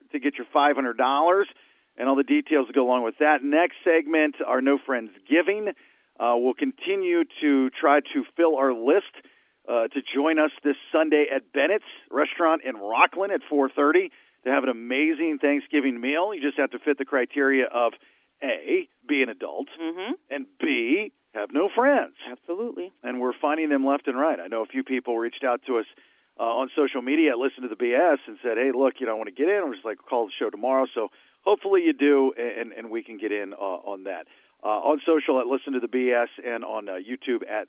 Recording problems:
phone-call audio; nothing above 3.5 kHz

